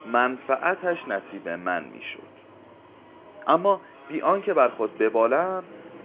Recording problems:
phone-call audio
traffic noise; faint; throughout; 20 dB below the speech

